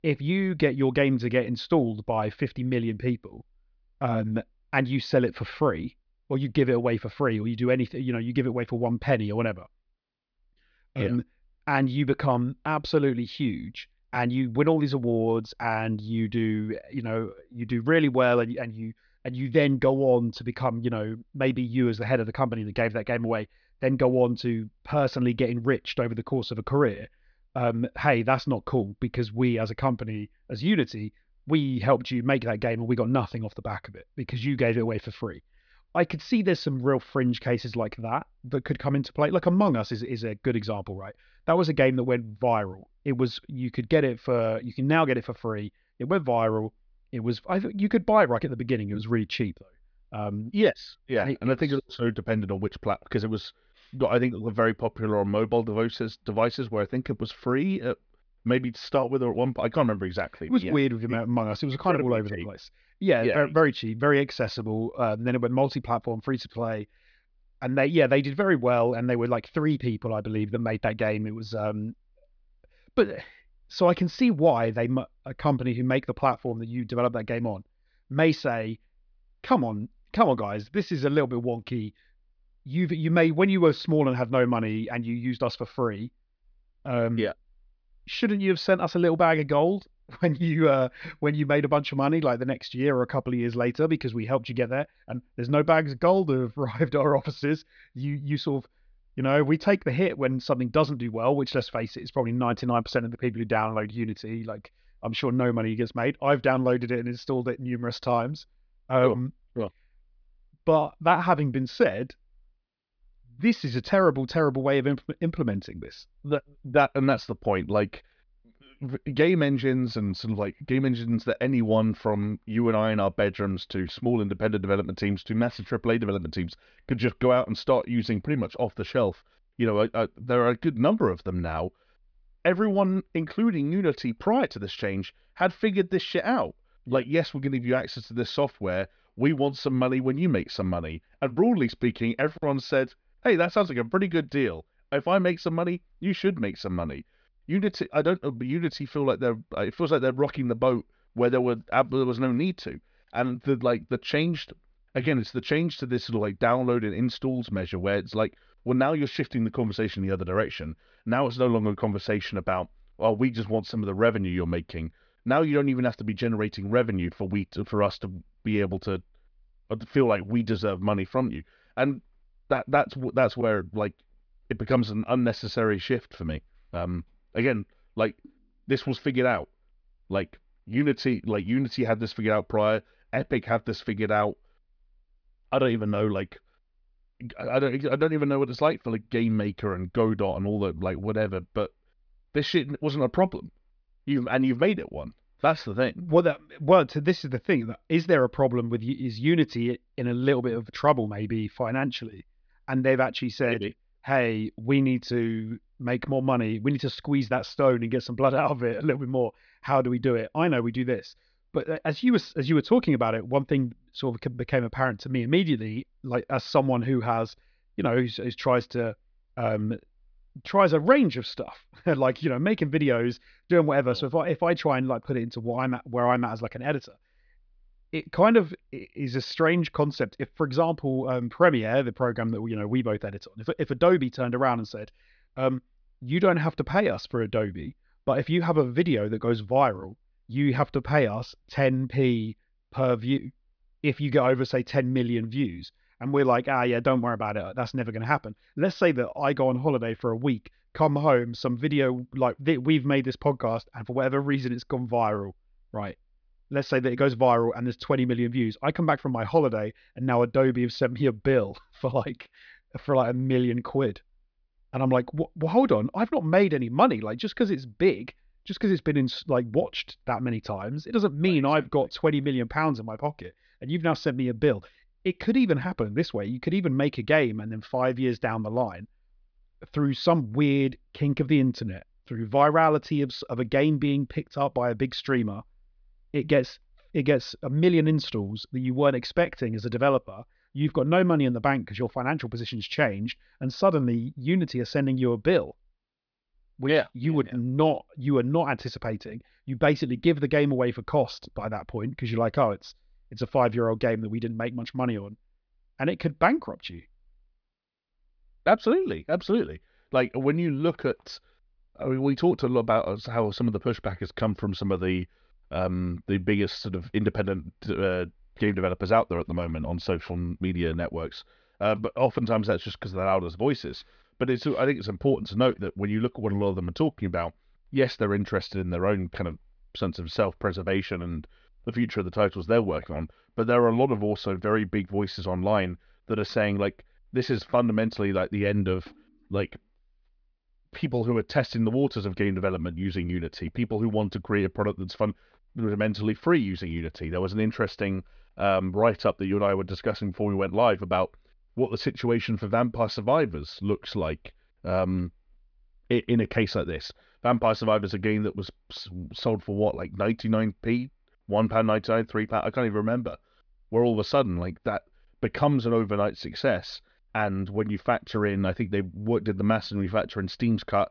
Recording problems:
high frequencies cut off; noticeable; nothing above 5.5 kHz

